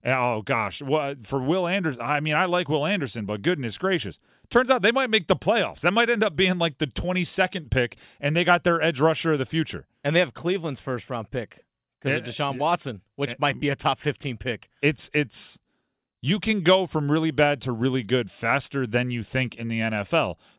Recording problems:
high frequencies cut off; severe; nothing above 4 kHz

